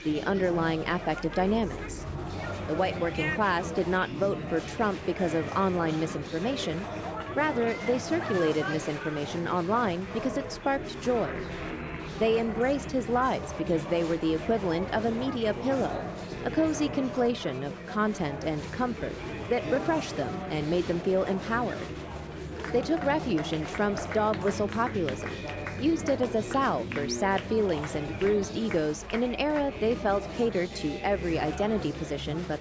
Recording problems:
high frequencies cut off; noticeable; nothing above 8 kHz
chatter from many people; loud; throughout; 7 dB below the speech

